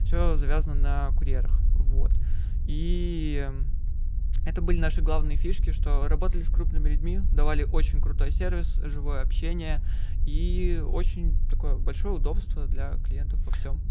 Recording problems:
high frequencies cut off; severe; nothing above 4 kHz
low rumble; noticeable; throughout; 15 dB below the speech

